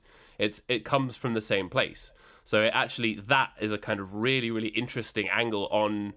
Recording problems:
high frequencies cut off; severe; nothing above 4 kHz

